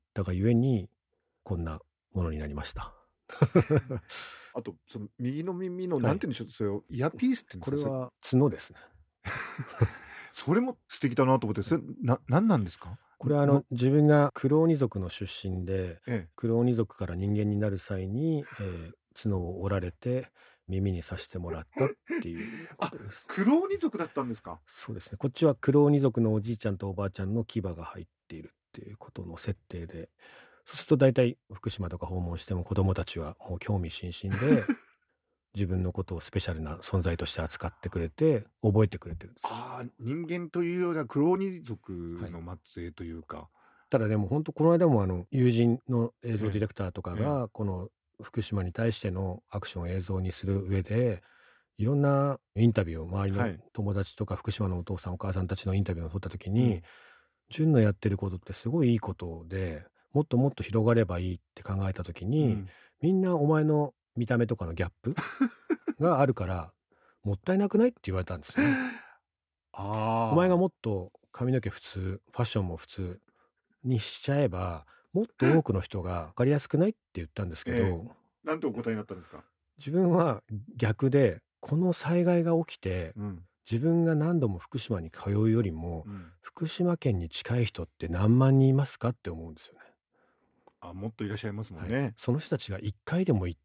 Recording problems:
high frequencies cut off; severe; nothing above 4 kHz

